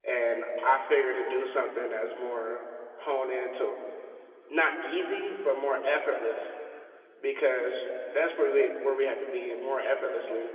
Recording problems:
room echo; noticeable; dies away in 2.4 s
phone-call audio; nothing above 3.5 kHz
off-mic speech; somewhat distant

